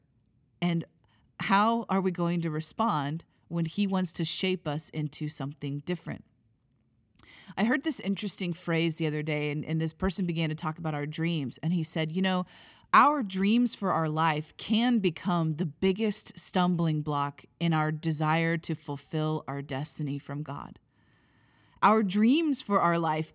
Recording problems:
high frequencies cut off; severe; nothing above 4 kHz

